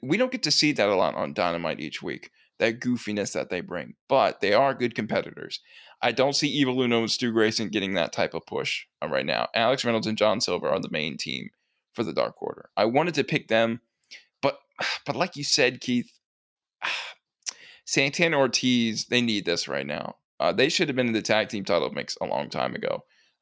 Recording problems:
high frequencies cut off; noticeable; nothing above 8 kHz

